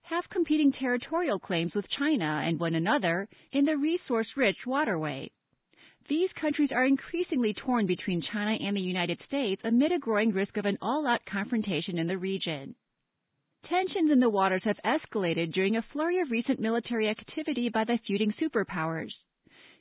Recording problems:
garbled, watery; badly
high frequencies cut off; severe; nothing above 3.5 kHz

